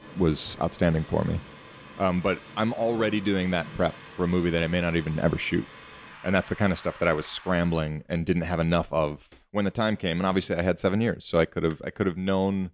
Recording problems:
high frequencies cut off; severe; nothing above 4 kHz
rain or running water; noticeable; until 7.5 s; 20 dB below the speech

